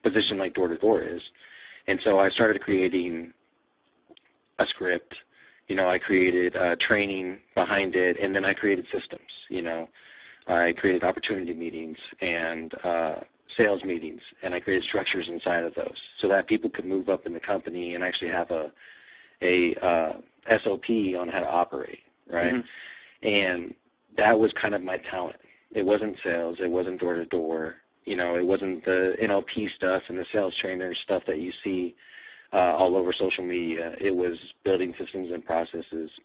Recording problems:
phone-call audio; poor line

